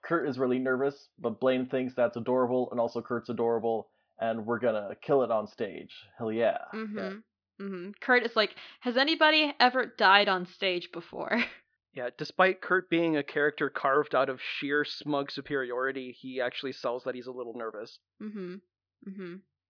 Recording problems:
high frequencies cut off; noticeable; nothing above 5.5 kHz

